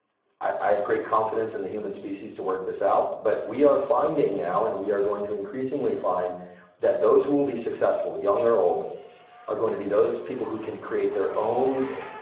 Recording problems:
room echo; slight; dies away in 0.6 s
phone-call audio; nothing above 3.5 kHz
off-mic speech; somewhat distant
traffic noise; noticeable; throughout; 20 dB below the speech

